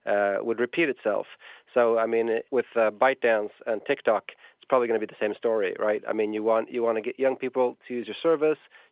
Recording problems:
phone-call audio

